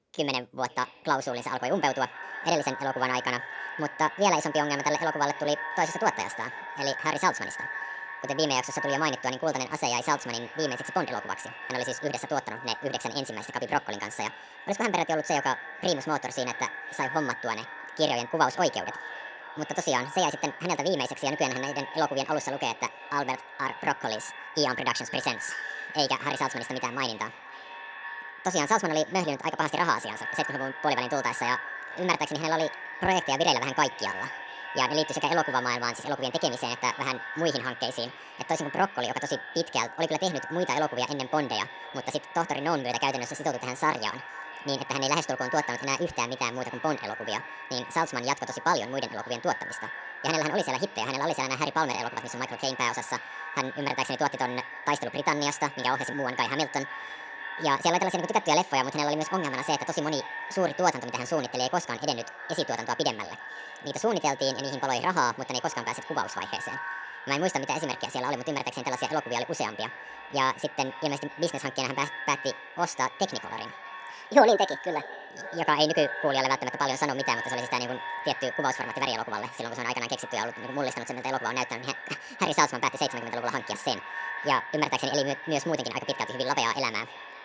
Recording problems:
echo of what is said; strong; throughout; 500 ms later, 10 dB below the speech
wrong speed and pitch; too fast and too high; 1.6 times normal speed
high frequencies cut off; noticeable; nothing above 8 kHz

